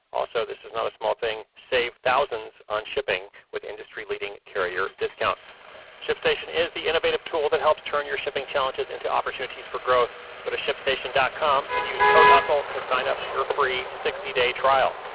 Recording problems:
phone-call audio; poor line
traffic noise; very loud; throughout; 1 dB above the speech

